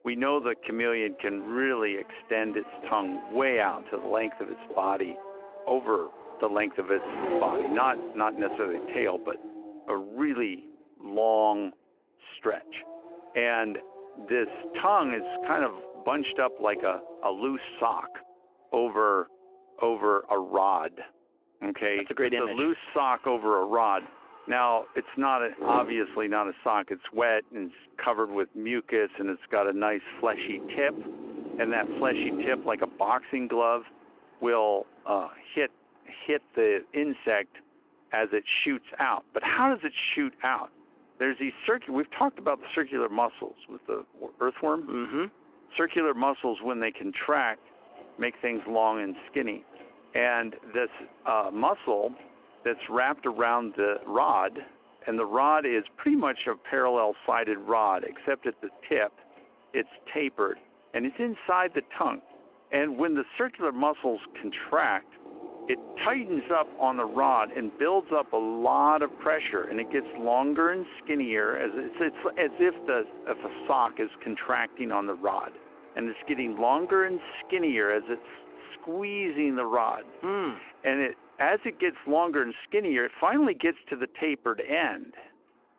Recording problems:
phone-call audio
traffic noise; noticeable; throughout; 15 dB below the speech

